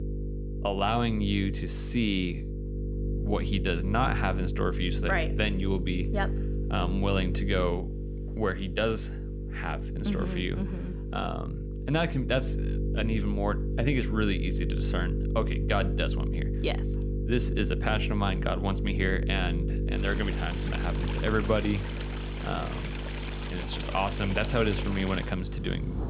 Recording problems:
high frequencies cut off; severe; nothing above 4 kHz
electrical hum; loud; throughout; 50 Hz, 10 dB below the speech
rain or running water; noticeable; from 20 s on; 10 dB below the speech

